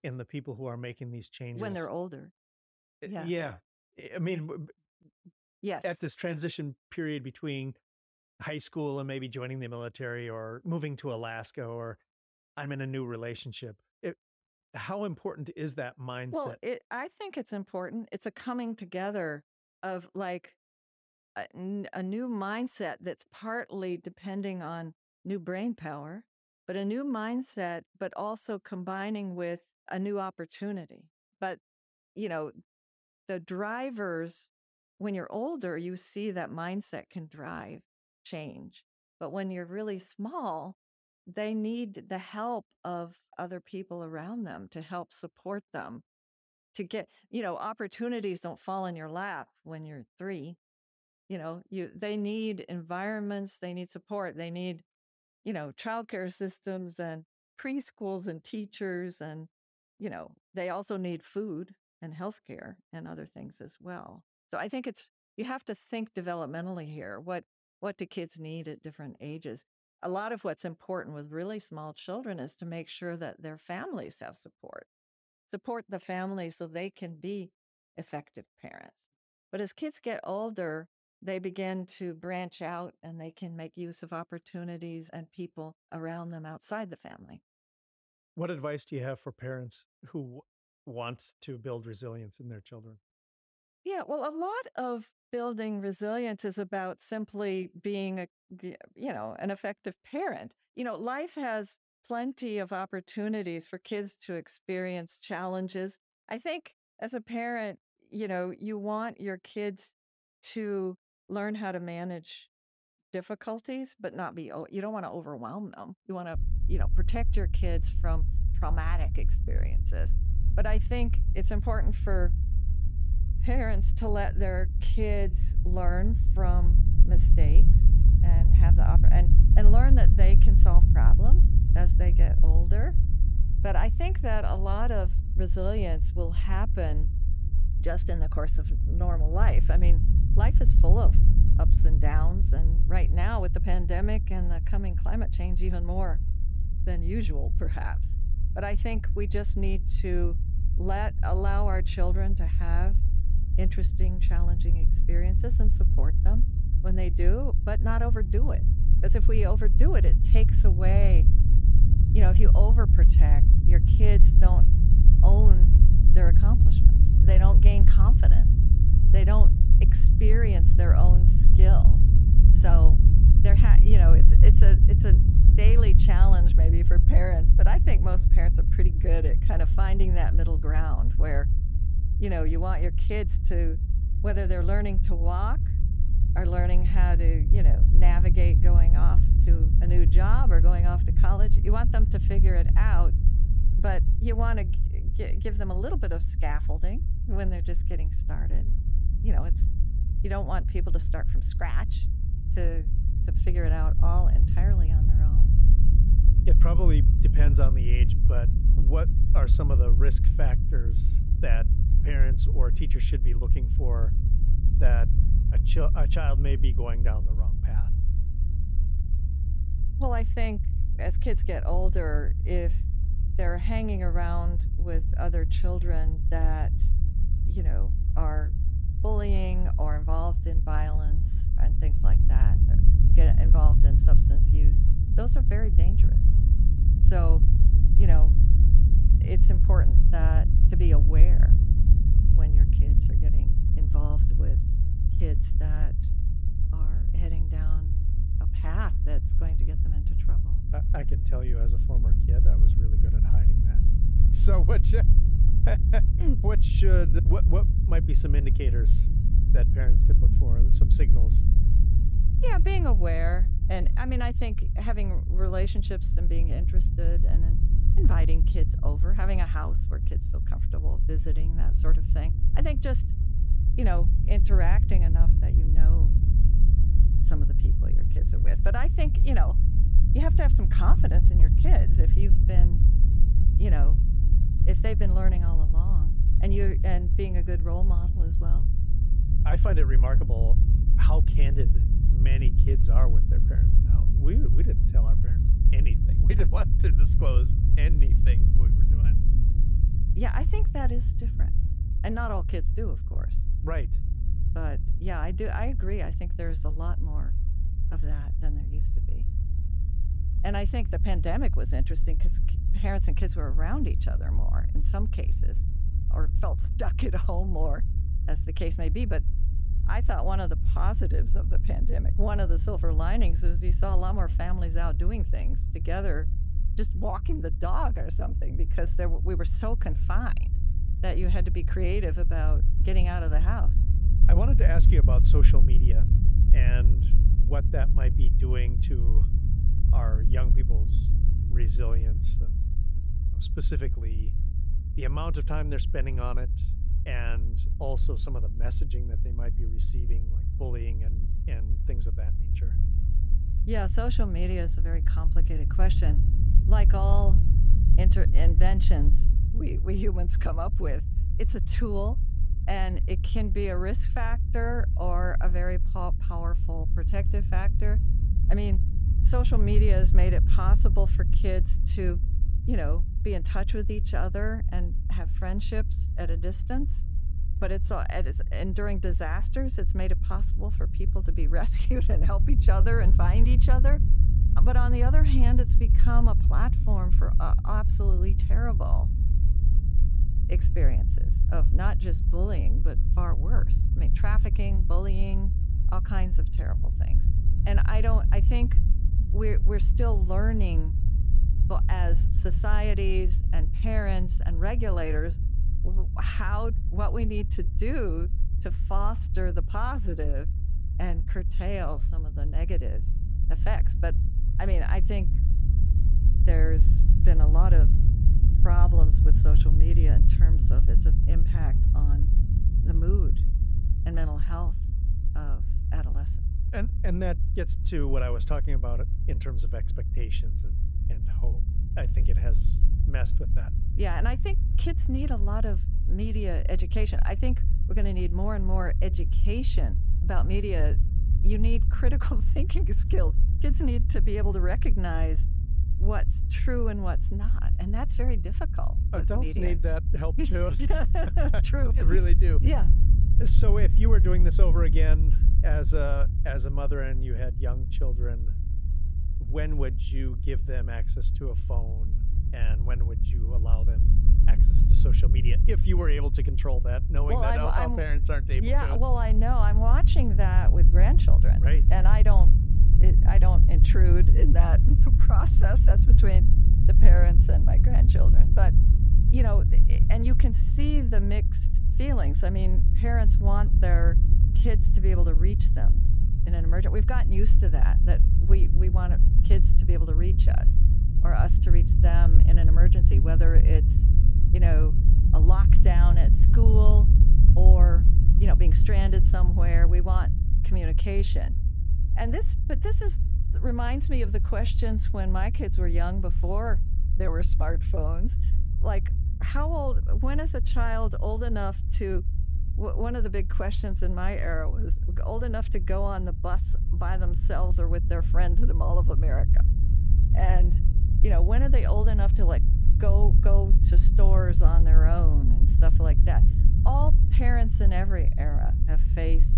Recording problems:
high frequencies cut off; severe; nothing above 4 kHz
low rumble; loud; from 1:56 on; 6 dB below the speech

